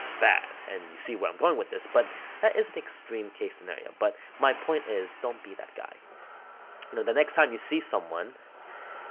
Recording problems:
phone-call audio
traffic noise; noticeable; throughout; 15 dB below the speech

